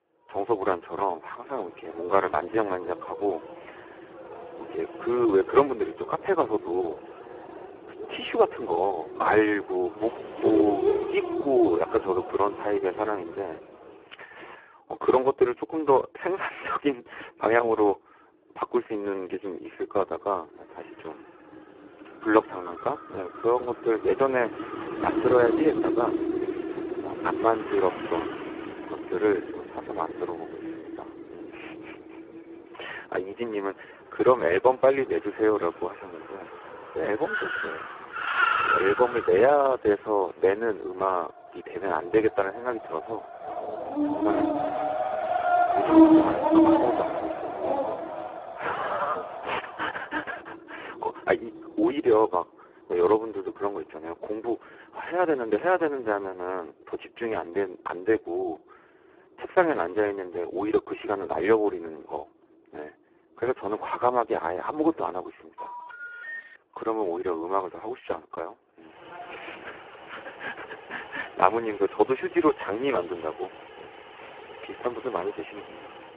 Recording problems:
phone-call audio; poor line
traffic noise; loud; throughout; 7 dB below the speech
dog barking; loud; from 44 to 48 s; peak 10 dB above the speech
phone ringing; faint; at 1:06; peak 10 dB below the speech

